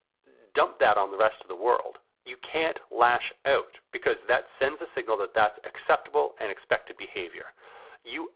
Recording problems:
phone-call audio; poor line

